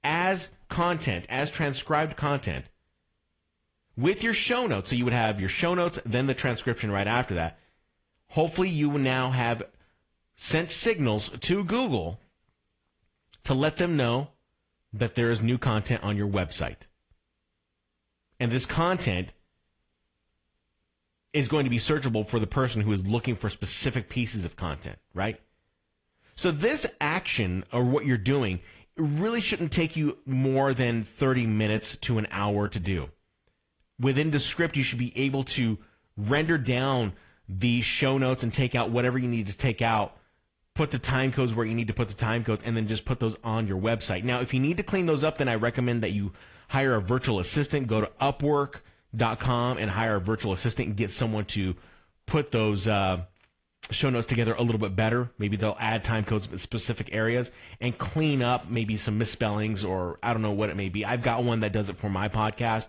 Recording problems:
high frequencies cut off; severe; nothing above 4 kHz
garbled, watery; slightly

